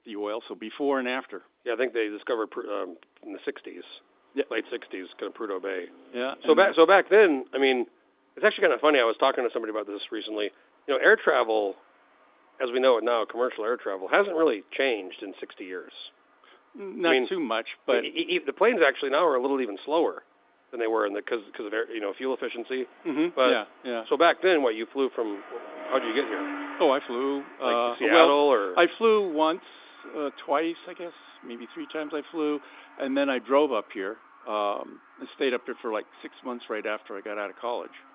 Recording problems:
phone-call audio
traffic noise; noticeable; throughout; 20 dB below the speech

